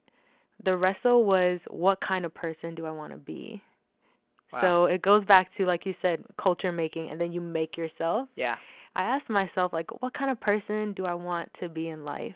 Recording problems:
phone-call audio

